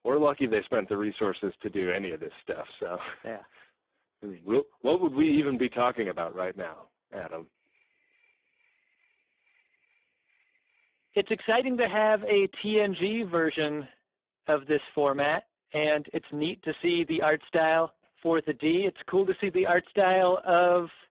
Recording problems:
phone-call audio; poor line

